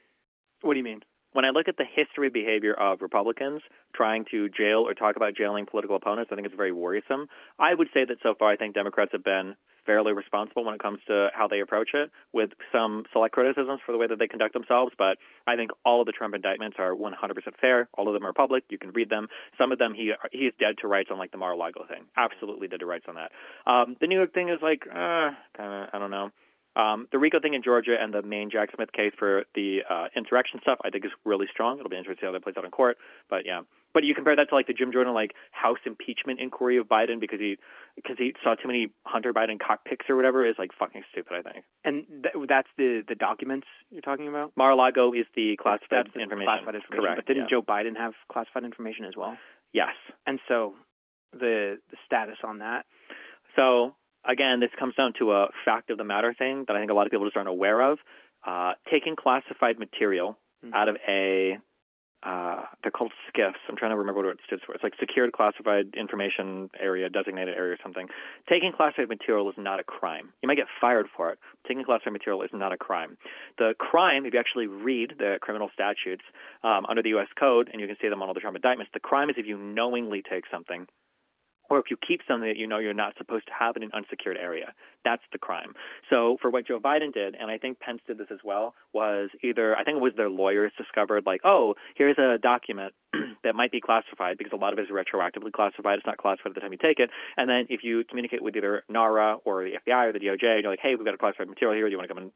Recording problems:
phone-call audio; nothing above 3.5 kHz

